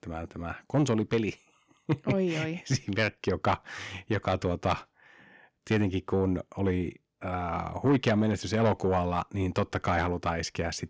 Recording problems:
high frequencies cut off; noticeable; nothing above 8 kHz
distortion; slight; 10 dB below the speech

